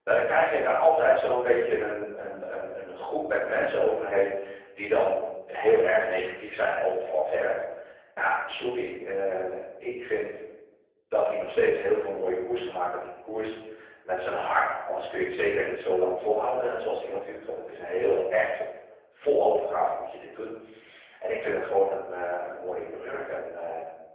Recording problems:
phone-call audio; poor line
off-mic speech; far
room echo; noticeable; dies away in 0.8 s

